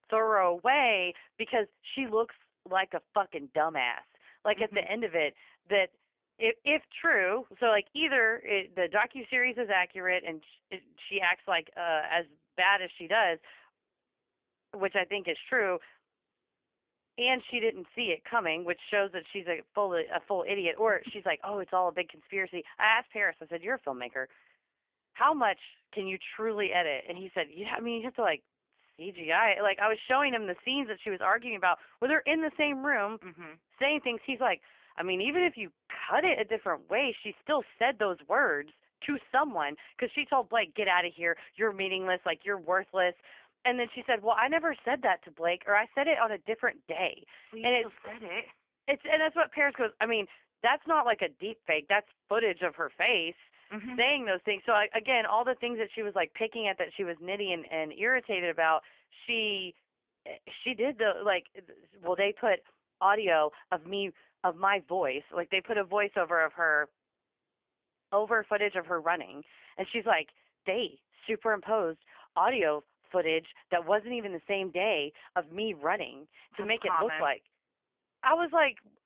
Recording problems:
phone-call audio; poor line; nothing above 3 kHz

